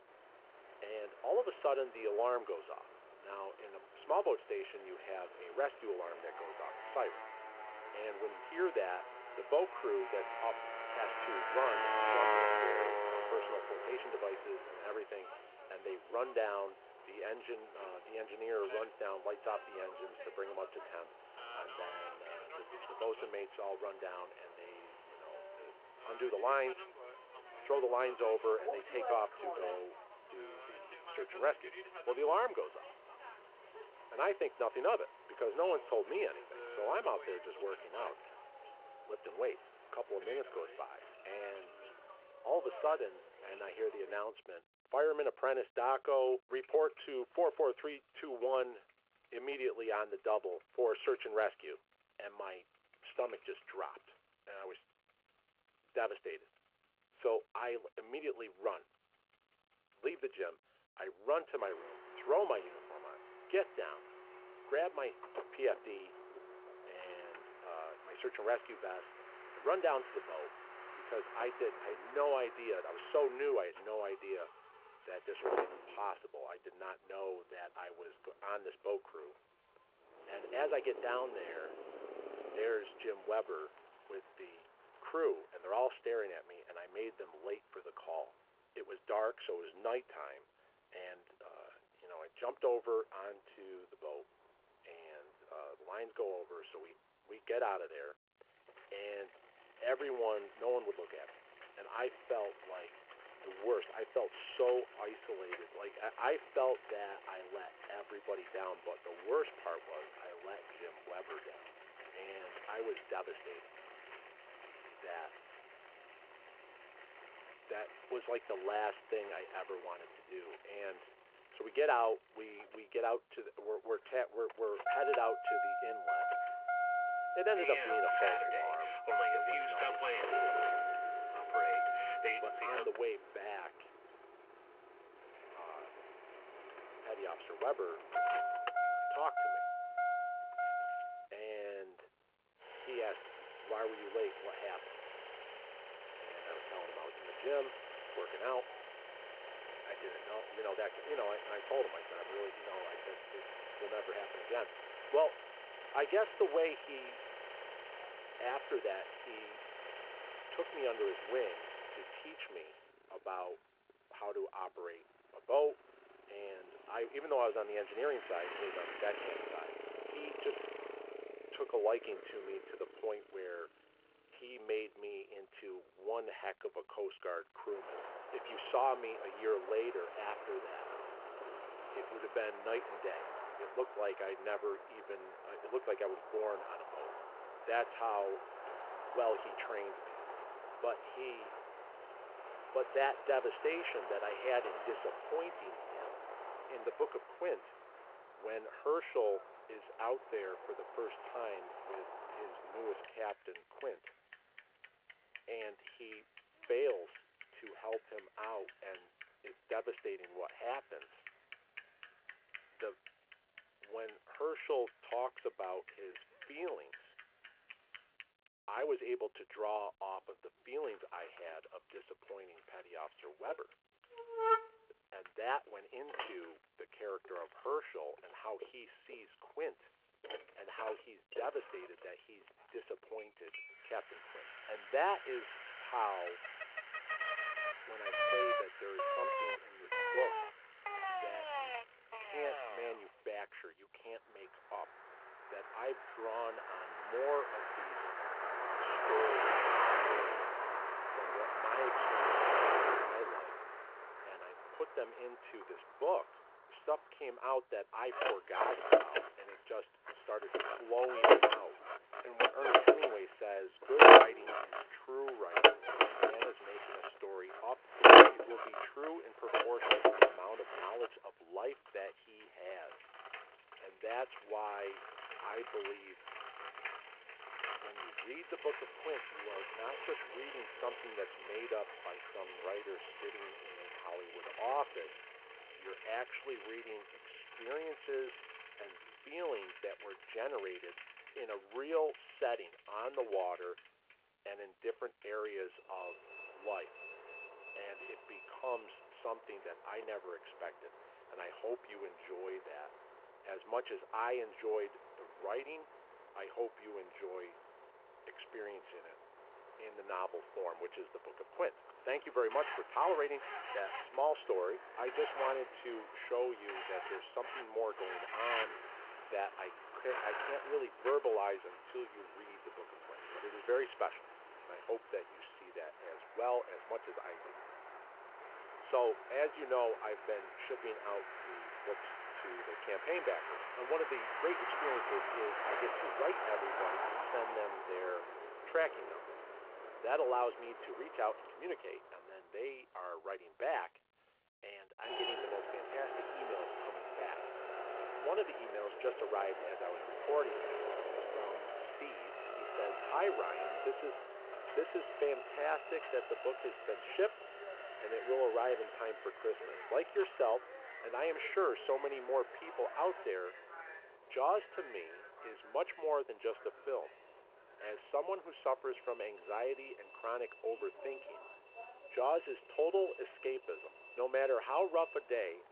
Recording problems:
phone-call audio
traffic noise; very loud; throughout; 4 dB above the speech

